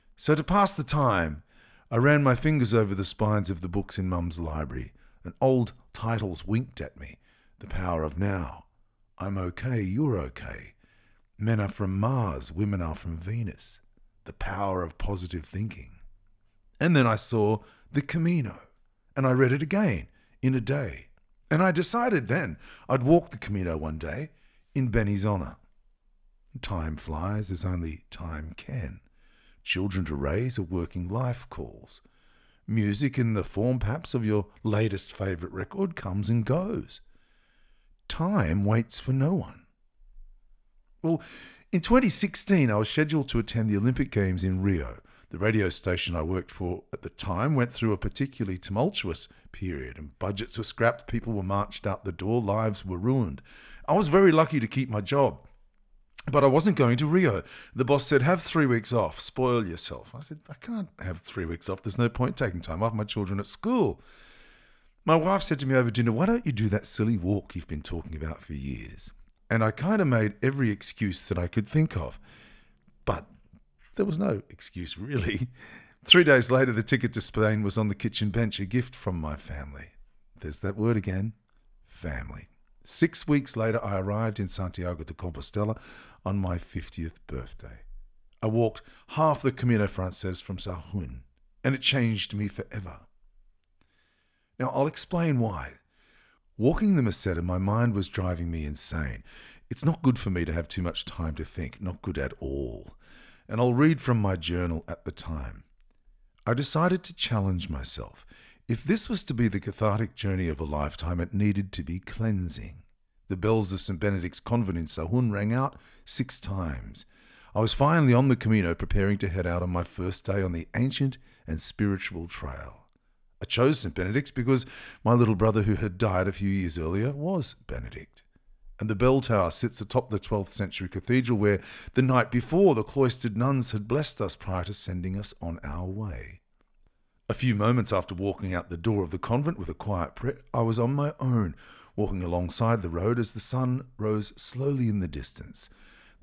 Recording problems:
high frequencies cut off; severe; nothing above 4 kHz

